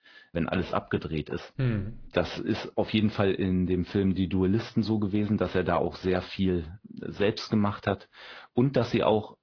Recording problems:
high frequencies cut off; noticeable; nothing above 5.5 kHz
garbled, watery; slightly

